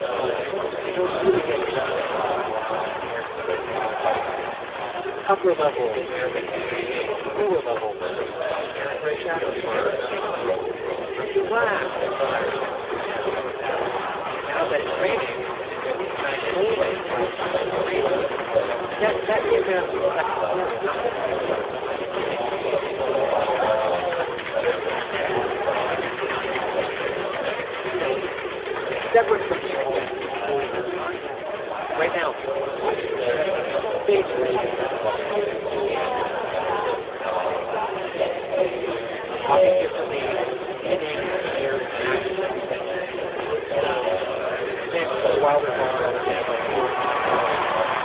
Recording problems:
phone-call audio; poor line
chatter from many people; very loud; throughout; 2 dB above the speech
hiss; very faint; from 17 s on; 25 dB below the speech

